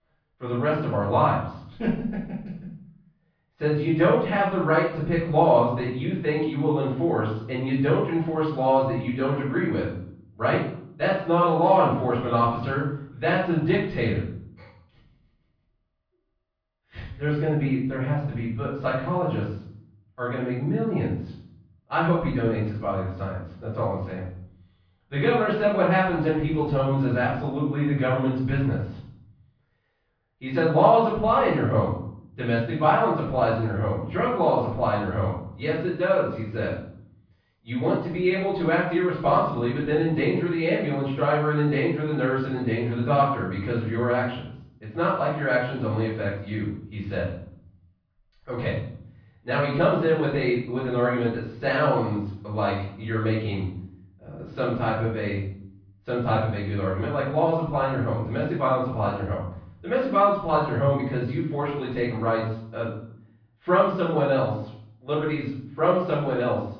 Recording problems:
off-mic speech; far
room echo; noticeable; dies away in 0.7 s
muffled; slightly; fading above 2.5 kHz
high frequencies cut off; noticeable; nothing above 5.5 kHz

